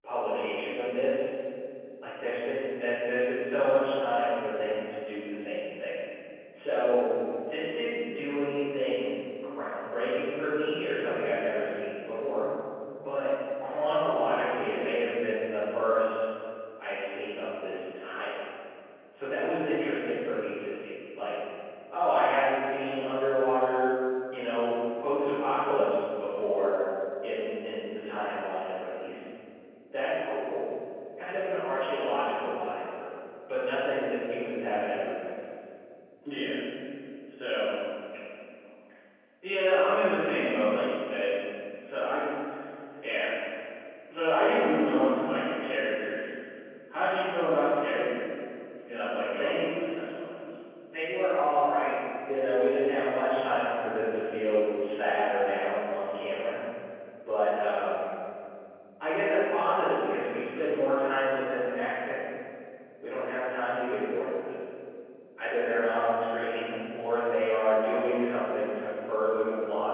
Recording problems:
room echo; strong; dies away in 2.5 s
off-mic speech; far
phone-call audio

